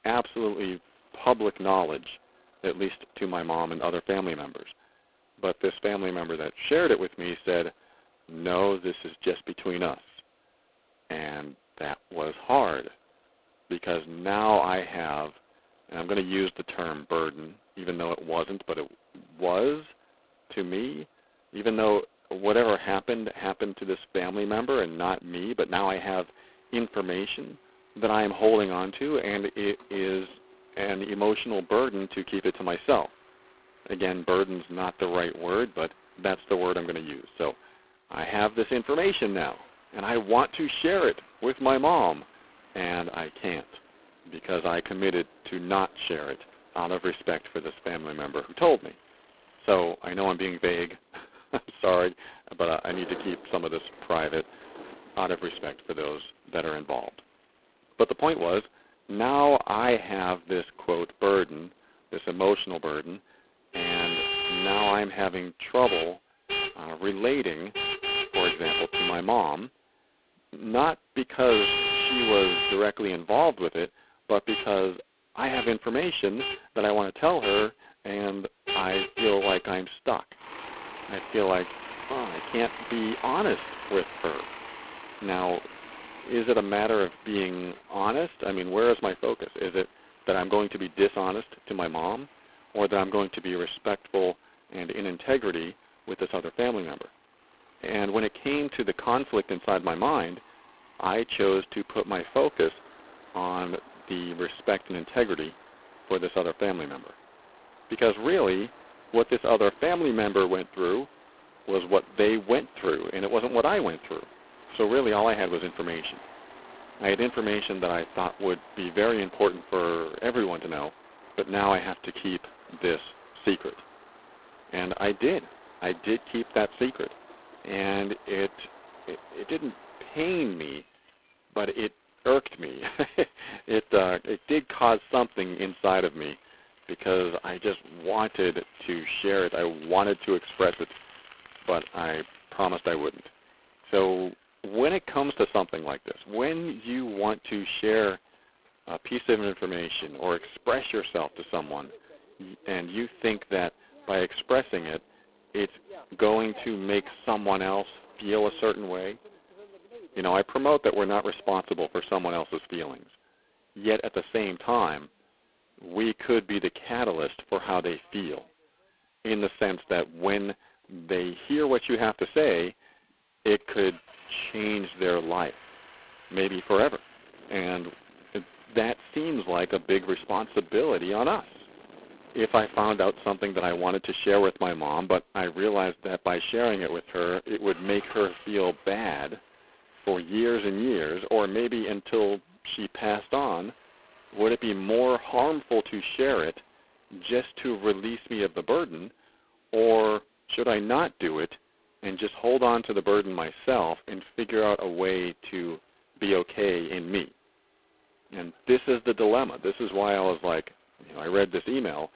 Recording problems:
phone-call audio; poor line; nothing above 4 kHz
traffic noise; loud; throughout; 7 dB below the speech

